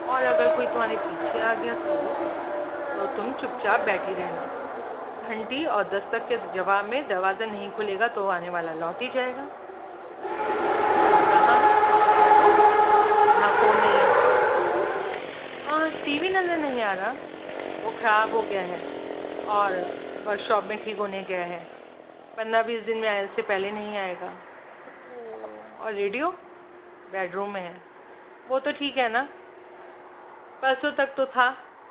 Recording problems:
phone-call audio
traffic noise; very loud; throughout; 4 dB above the speech

